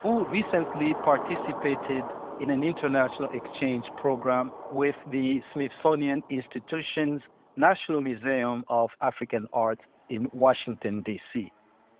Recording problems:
phone-call audio; nothing above 3.5 kHz
traffic noise; noticeable; throughout; 10 dB below the speech

